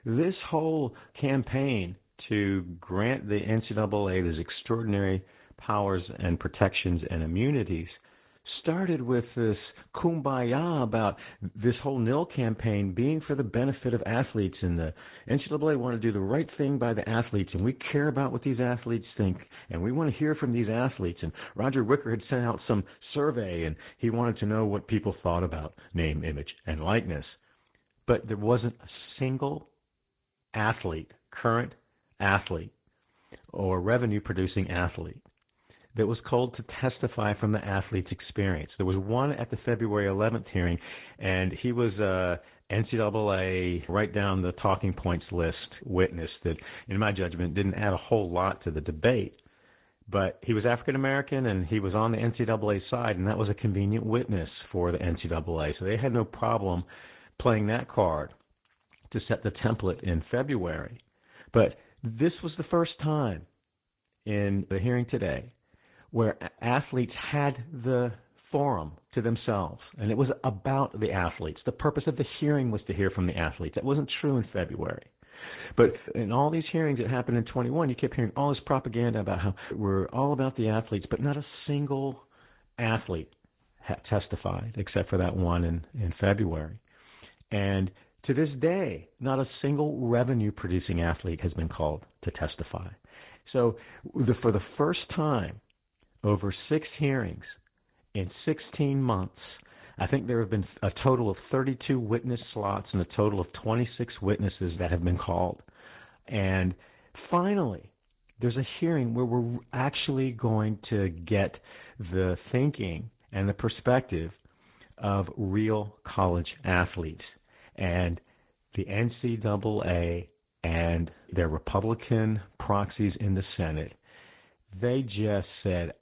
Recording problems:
high frequencies cut off; severe; nothing above 4 kHz
garbled, watery; slightly

